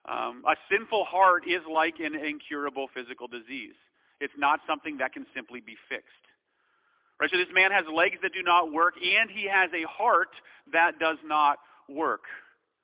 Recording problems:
phone-call audio; poor line; nothing above 3.5 kHz

